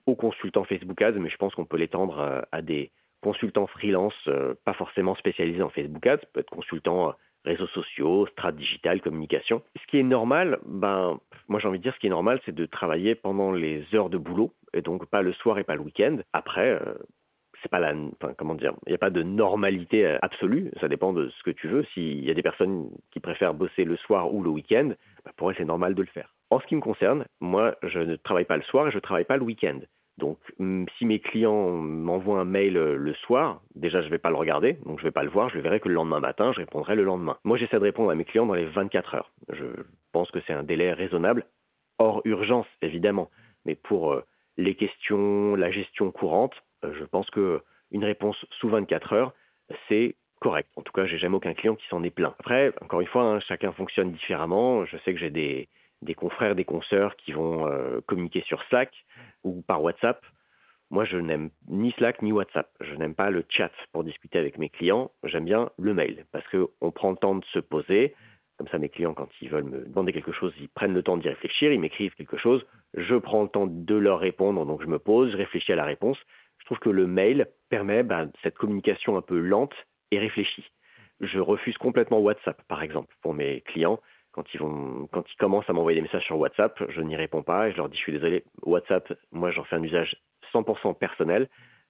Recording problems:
phone-call audio; nothing above 3.5 kHz

